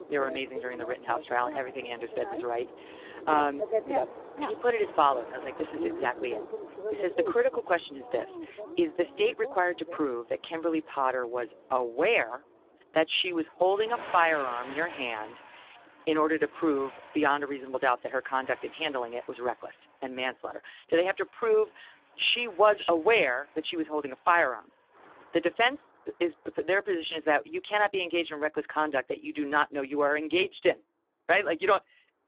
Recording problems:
phone-call audio; poor line; nothing above 3.5 kHz
traffic noise; loud; throughout; 10 dB below the speech

